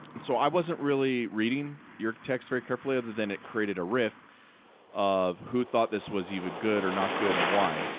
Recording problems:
phone-call audio
traffic noise; loud; throughout; 1 dB below the speech

